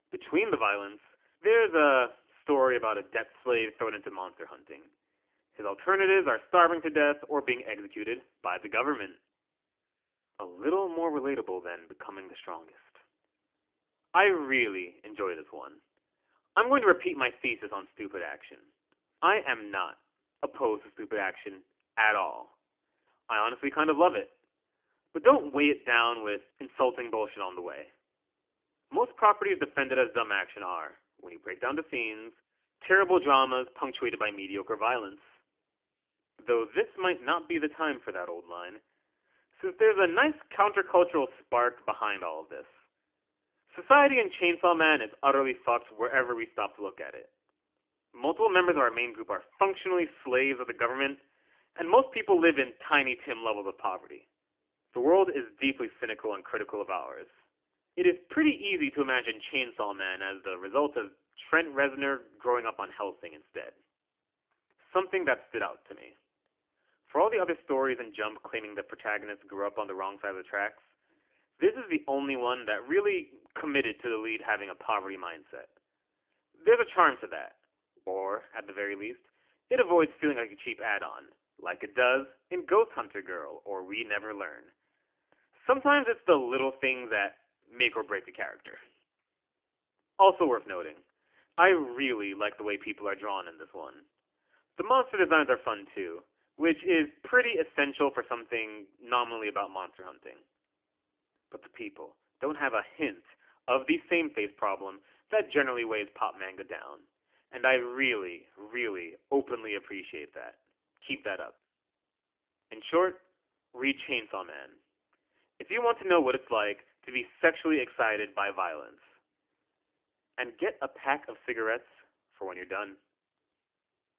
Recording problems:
phone-call audio; nothing above 3 kHz

